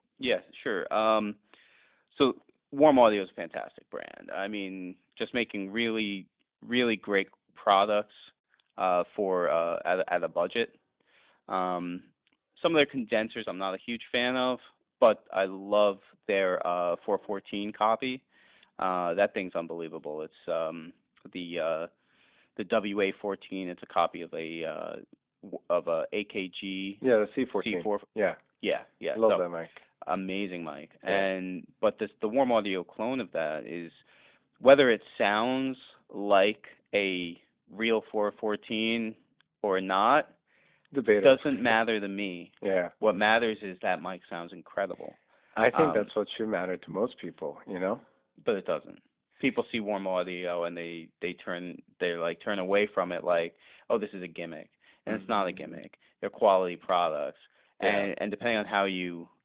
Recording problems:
phone-call audio; nothing above 3.5 kHz

